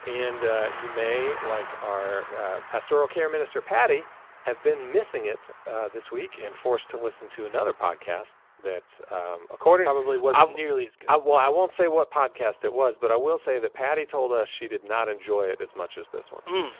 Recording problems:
phone-call audio
traffic noise; noticeable; throughout; 15 dB below the speech

